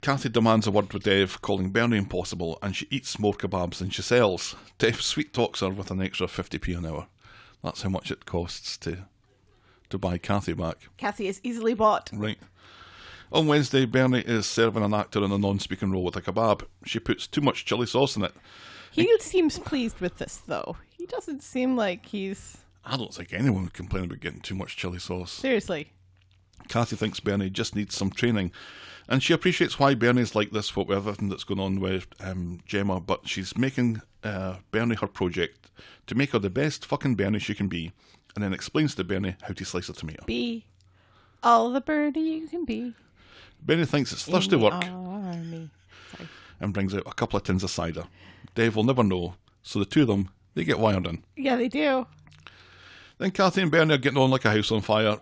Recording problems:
high frequencies cut off; noticeable; nothing above 8 kHz

